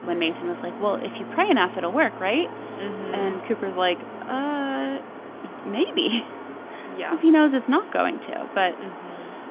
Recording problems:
phone-call audio; nothing above 3.5 kHz
train or aircraft noise; noticeable; throughout; 15 dB below the speech

